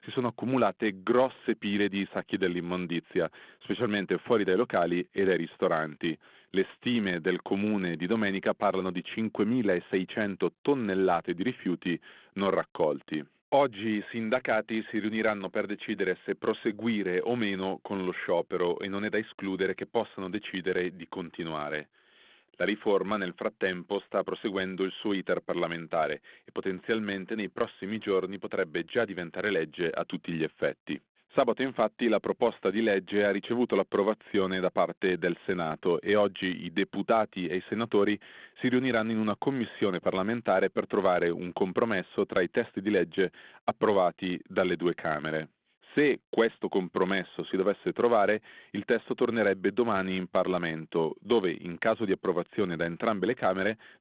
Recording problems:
phone-call audio

